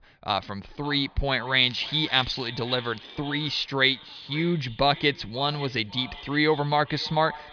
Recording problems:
echo of what is said; noticeable; throughout; 550 ms later, 15 dB below the speech
high frequencies cut off; noticeable; nothing above 5.5 kHz
crackling; noticeable; at 1.5 s; 20 dB below the speech

